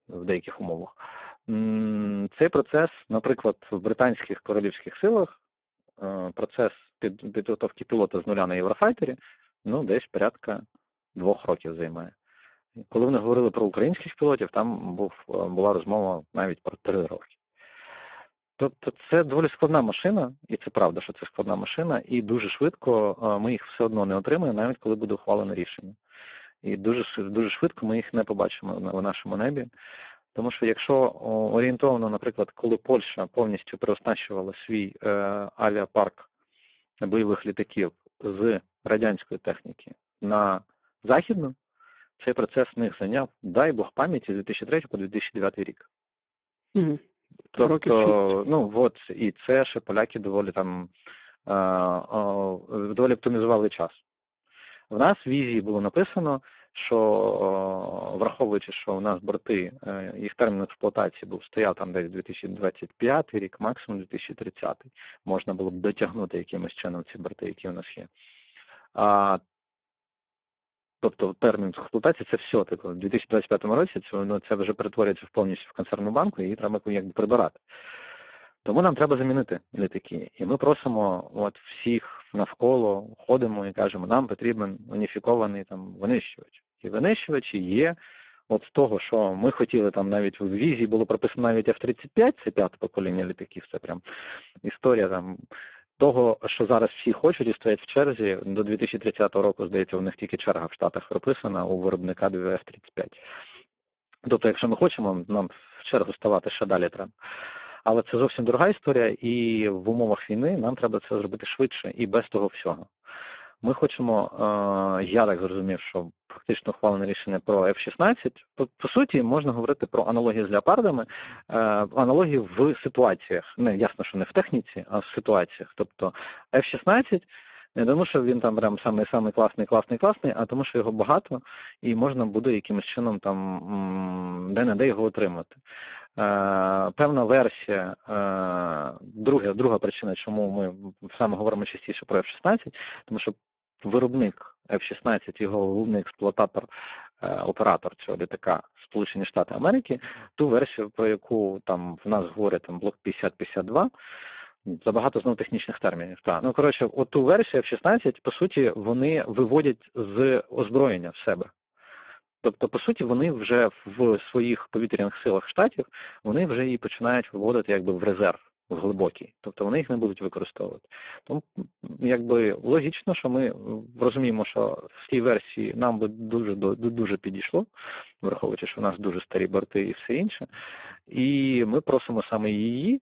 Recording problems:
phone-call audio; poor line

